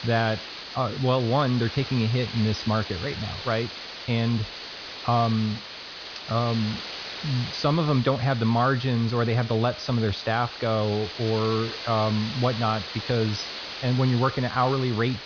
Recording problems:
high frequencies cut off; noticeable; nothing above 5.5 kHz
hiss; loud; throughout; 9 dB below the speech

